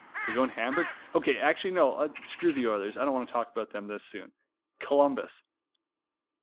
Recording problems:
phone-call audio
animal sounds; loud; until 3.5 s; 9 dB below the speech

